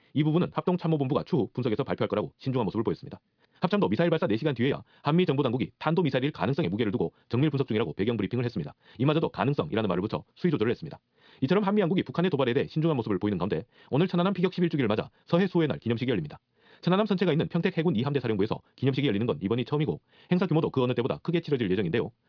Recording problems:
wrong speed, natural pitch; too fast; 1.5 times normal speed
high frequencies cut off; noticeable; nothing above 5.5 kHz

